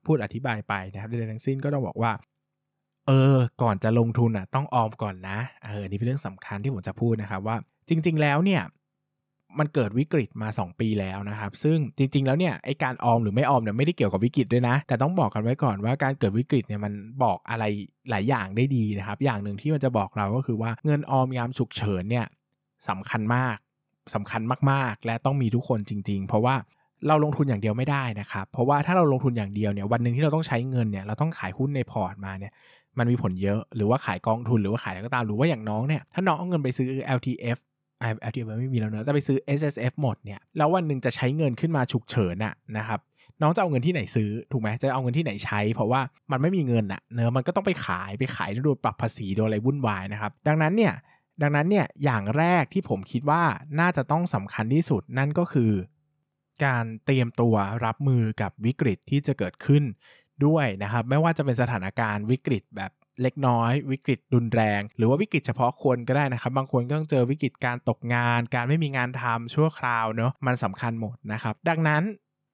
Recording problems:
high frequencies cut off; severe; nothing above 4 kHz

